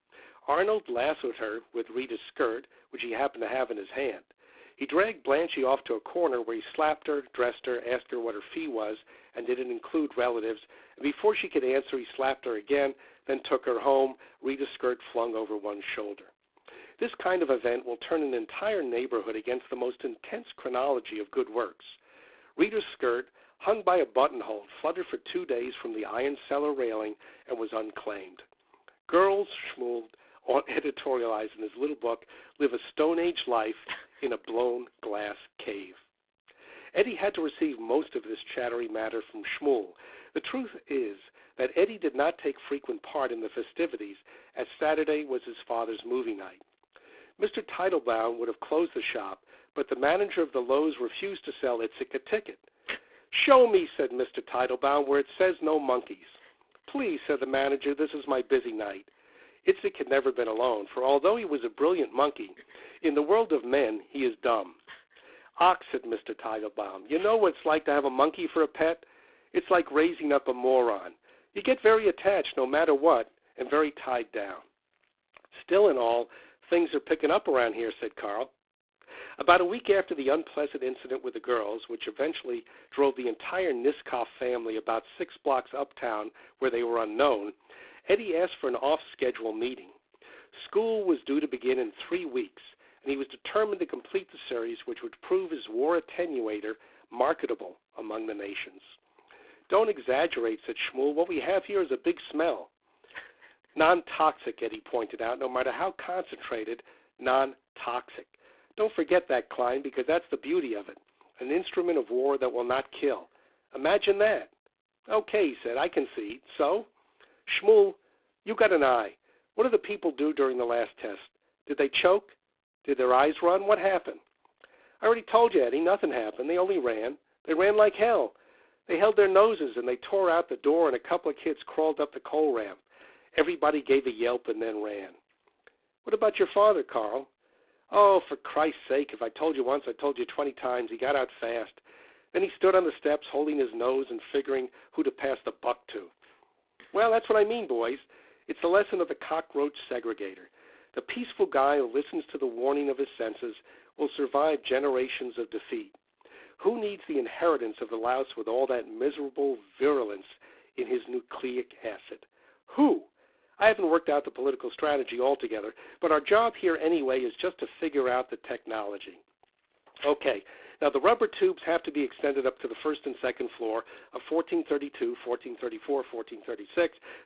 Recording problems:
phone-call audio; poor line; nothing above 3.5 kHz

